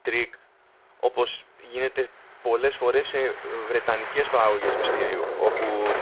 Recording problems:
phone-call audio; poor line
traffic noise; loud; throughout; 4 dB below the speech

